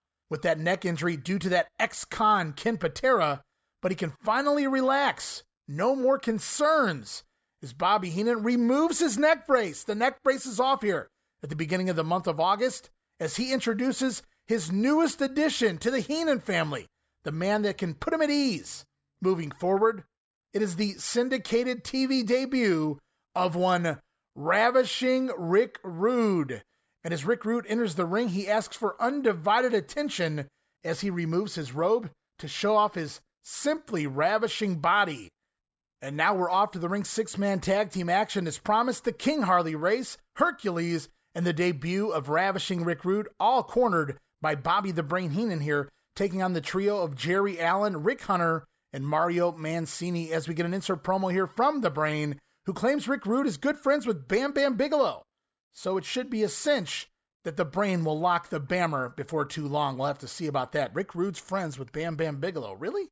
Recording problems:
high frequencies cut off; noticeable; nothing above 8 kHz

